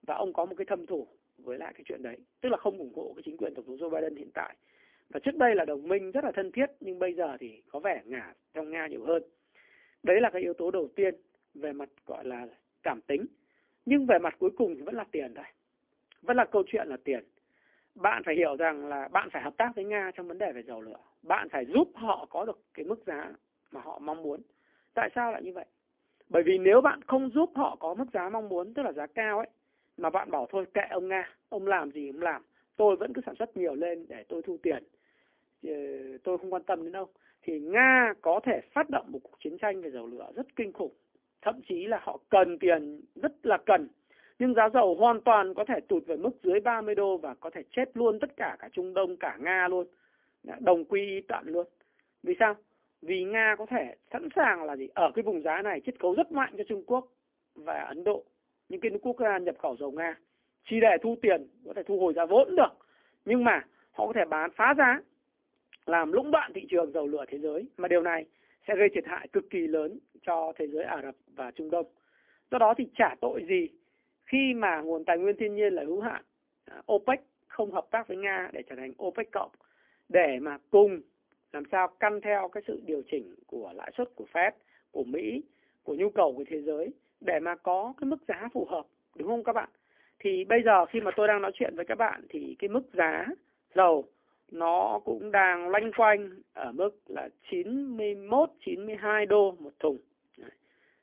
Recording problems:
phone-call audio; poor line

